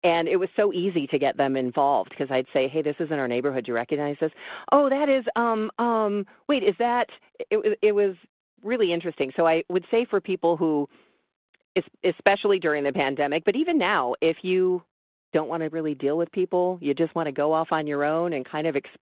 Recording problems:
phone-call audio

